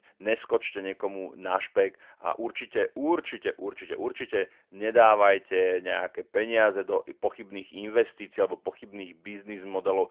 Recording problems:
phone-call audio; nothing above 3 kHz

